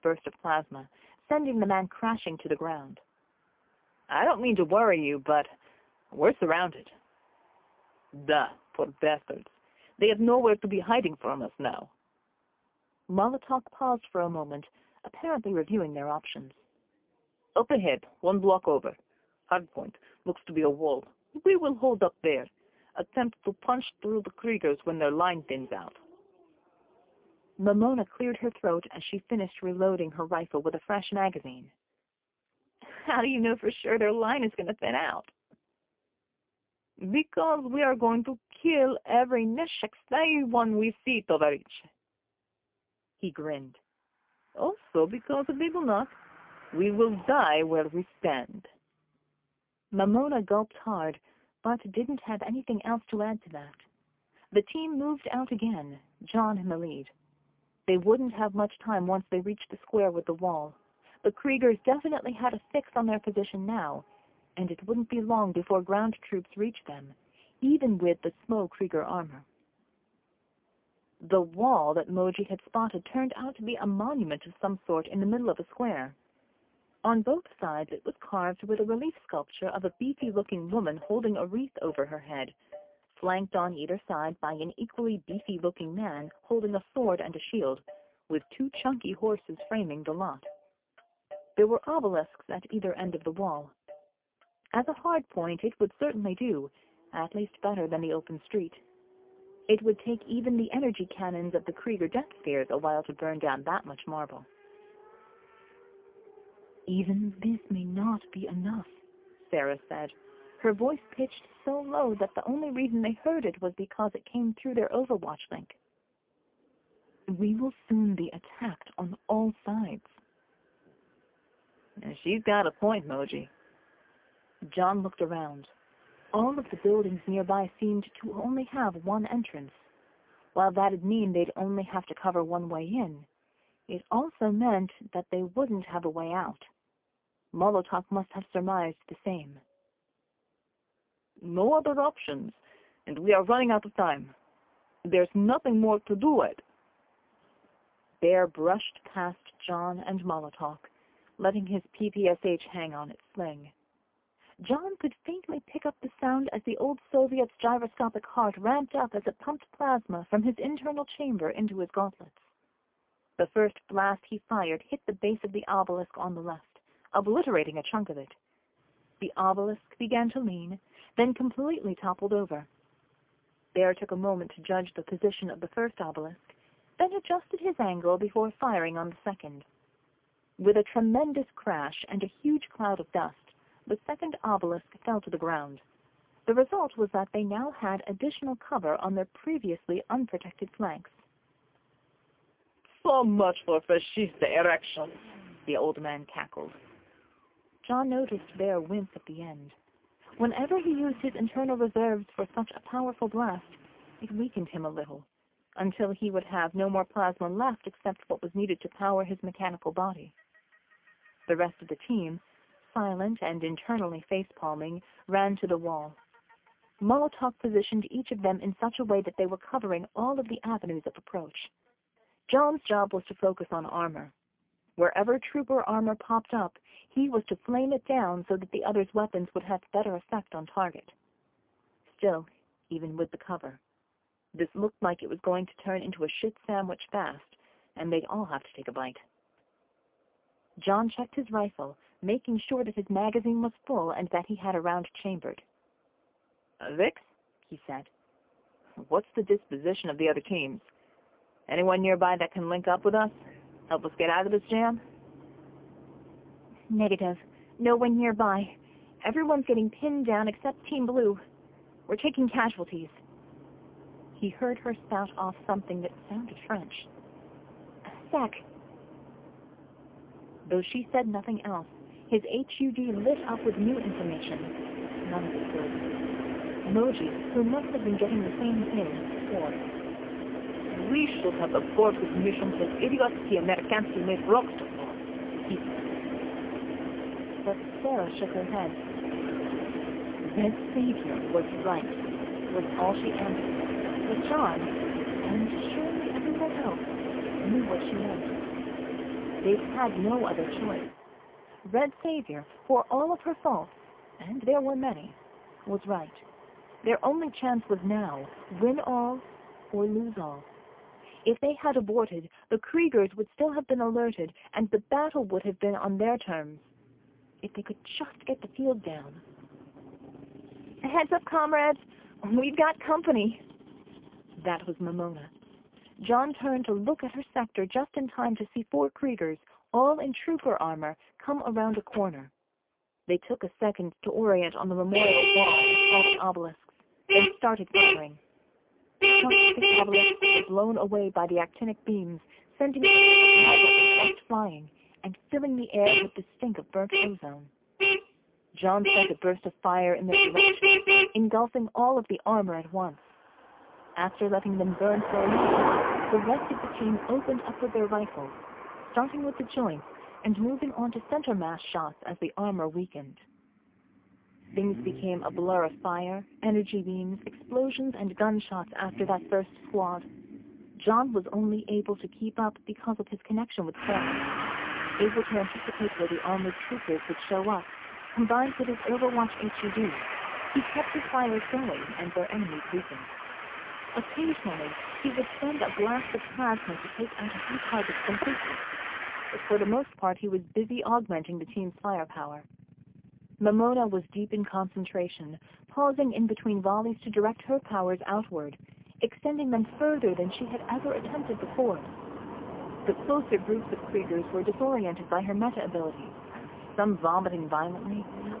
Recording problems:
phone-call audio; poor line; nothing above 3.5 kHz
traffic noise; very loud; throughout; 3 dB above the speech

